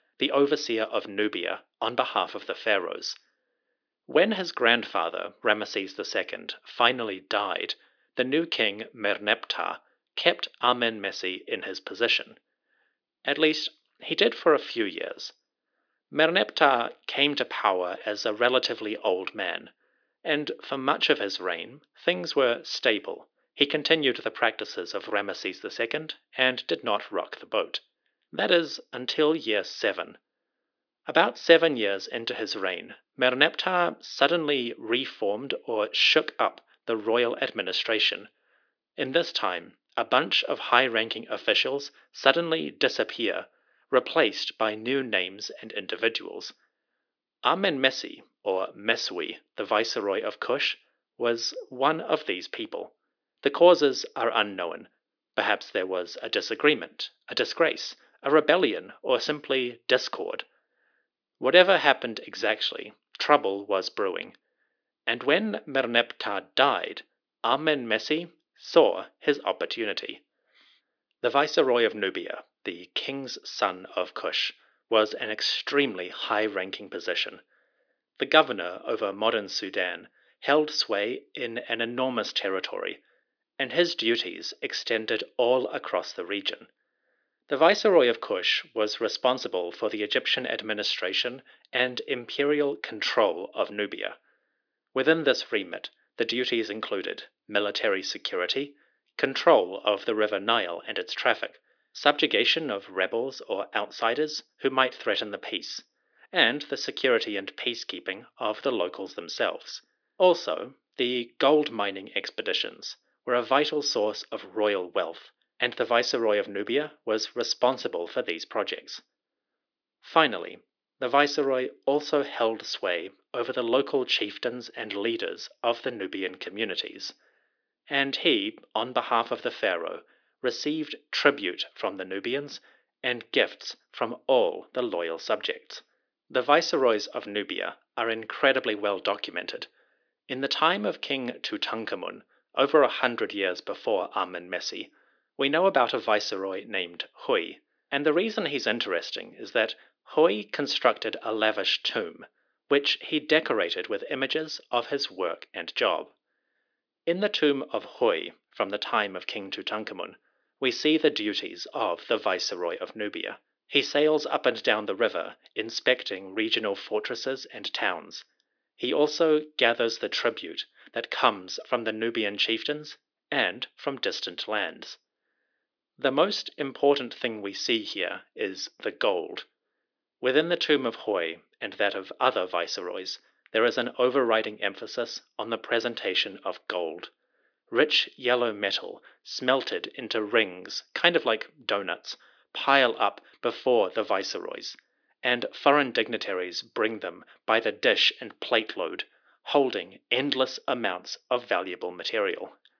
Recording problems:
thin; somewhat; fading below 300 Hz
high frequencies cut off; noticeable; nothing above 5.5 kHz

